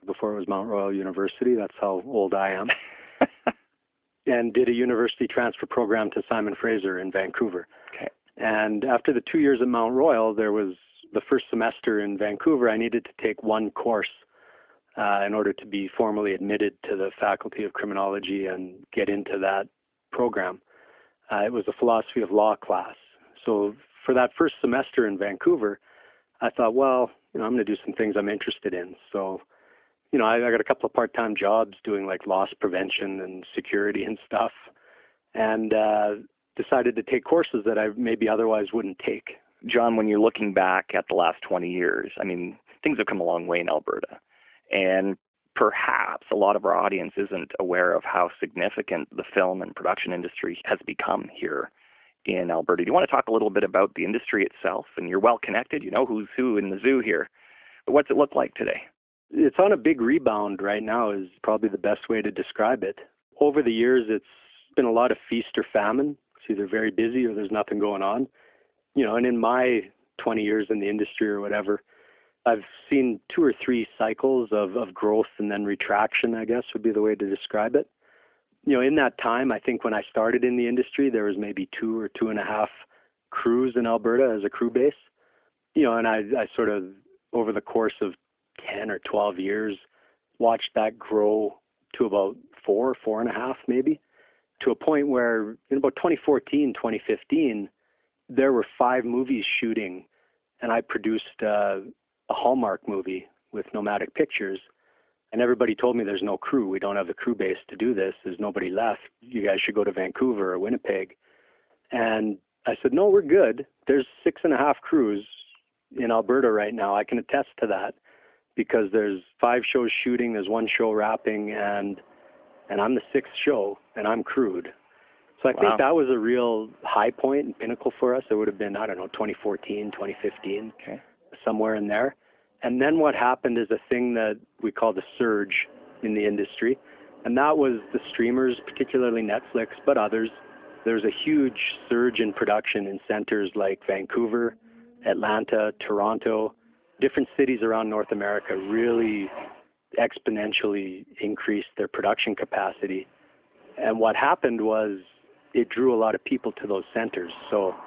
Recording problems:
phone-call audio; nothing above 3.5 kHz
traffic noise; faint; from 2:00 on; 25 dB below the speech

